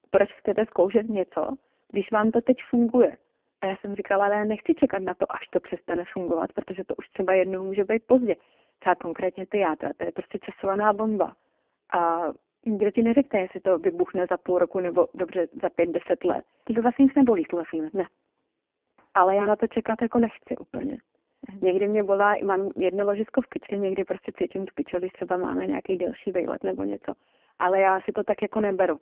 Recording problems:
phone-call audio; poor line

